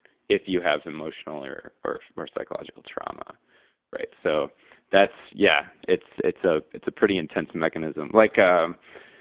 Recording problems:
phone-call audio; poor line; nothing above 3.5 kHz

